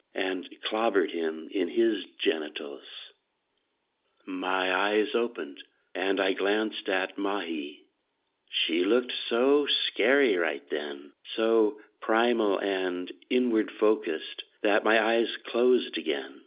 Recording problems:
phone-call audio; nothing above 3.5 kHz

